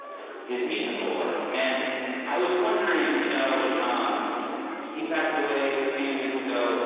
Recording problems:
distortion; heavy; 10 dB below the speech
room echo; strong; dies away in 3 s
off-mic speech; far
phone-call audio; nothing above 3.5 kHz
murmuring crowd; noticeable; throughout; 10 dB below the speech
household noises; very faint; from 3 s on; 15 dB below the speech

